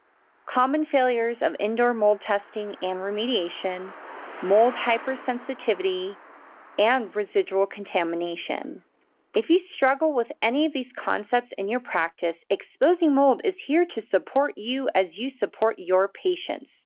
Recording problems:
phone-call audio
traffic noise; noticeable; throughout; 20 dB below the speech

